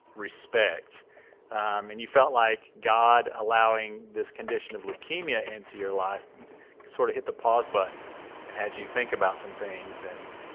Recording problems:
phone-call audio; nothing above 3 kHz
traffic noise; noticeable; throughout; 20 dB below the speech

